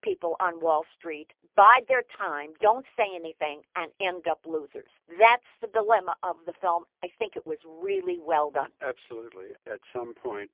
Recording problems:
phone-call audio; poor line; nothing above 3.5 kHz

